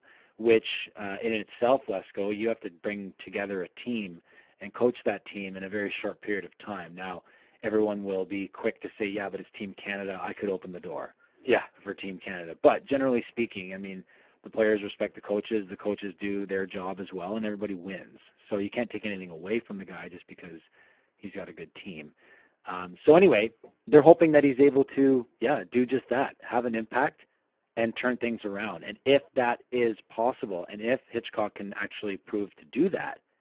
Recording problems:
phone-call audio; poor line

